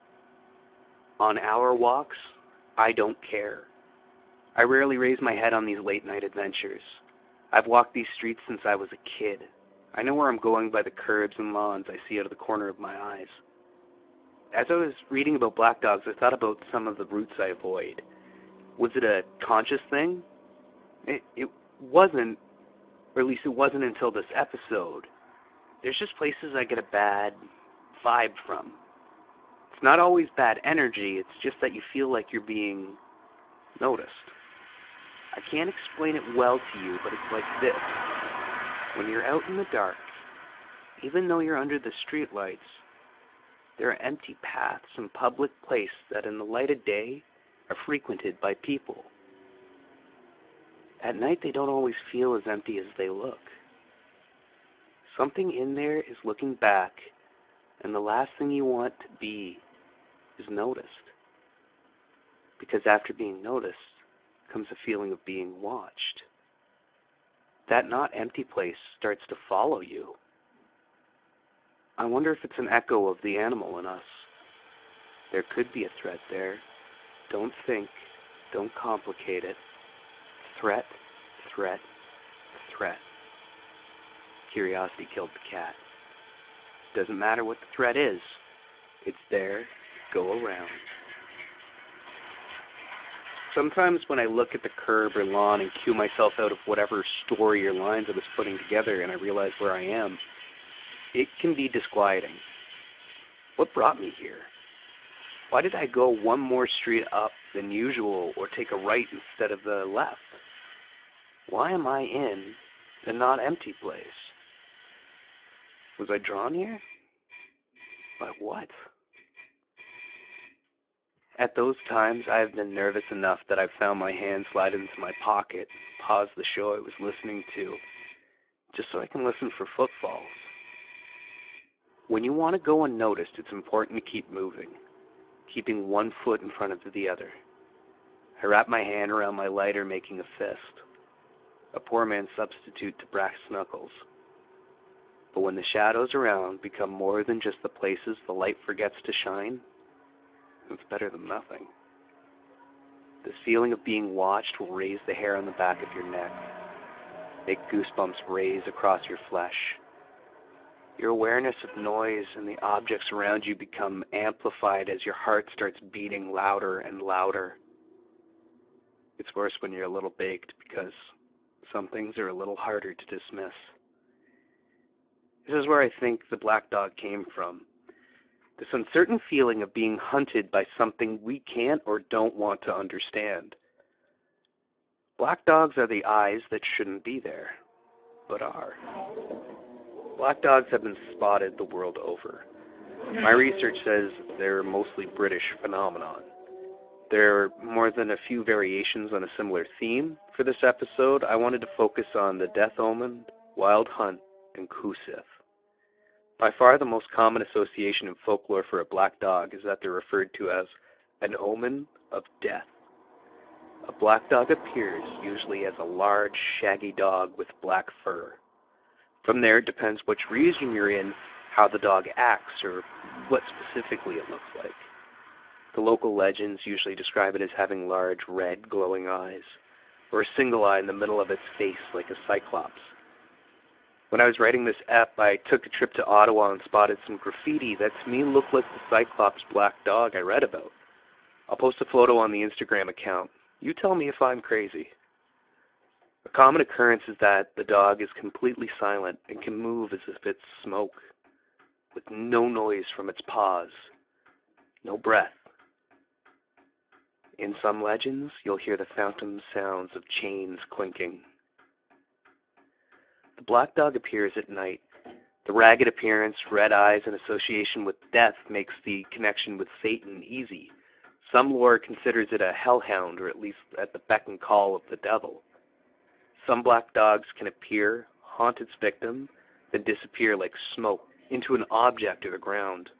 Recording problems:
phone-call audio; nothing above 3.5 kHz
traffic noise; noticeable; throughout; 20 dB below the speech

